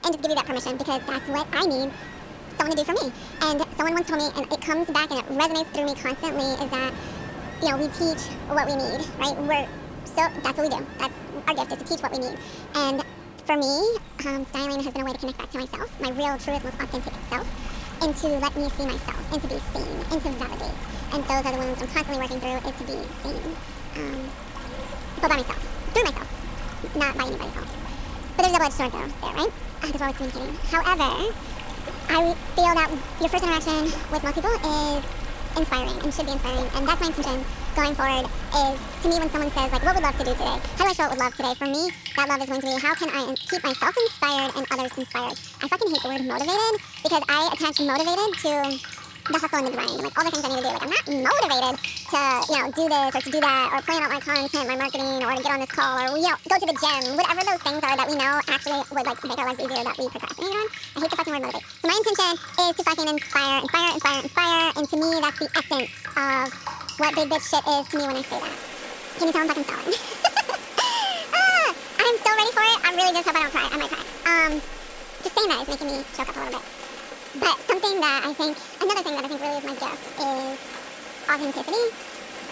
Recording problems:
wrong speed and pitch; too fast and too high; 1.6 times normal speed
high frequencies cut off; noticeable; nothing above 8 kHz
rain or running water; noticeable; throughout; 10 dB below the speech

